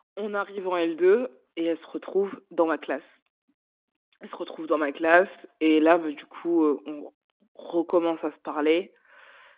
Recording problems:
phone-call audio

